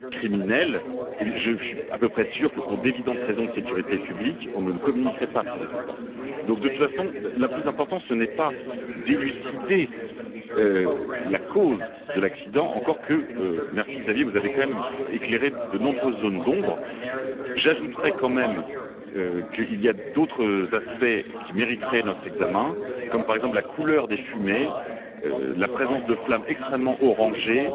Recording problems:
phone-call audio; poor line
background chatter; loud; throughout; 2 voices, 7 dB below the speech

